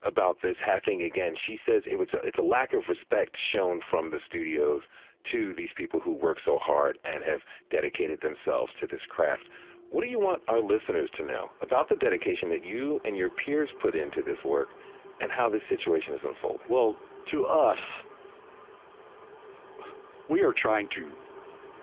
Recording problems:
phone-call audio; poor line; nothing above 3.5 kHz
traffic noise; faint; throughout; 20 dB below the speech

